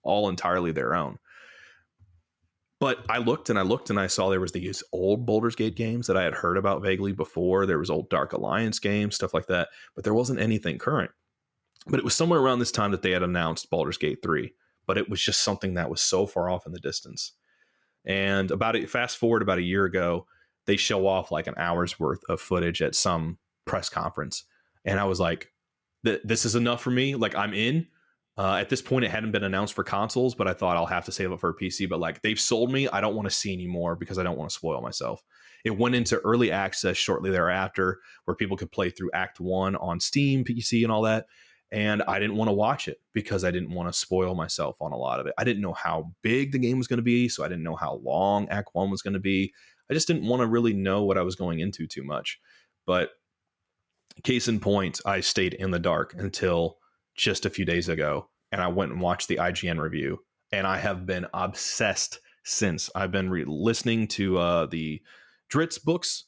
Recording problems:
high frequencies cut off; noticeable; nothing above 8 kHz

